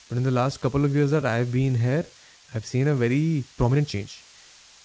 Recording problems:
high frequencies cut off; noticeable; nothing above 8 kHz
hiss; faint; throughout; 25 dB below the speech
uneven, jittery; strongly; until 4 s

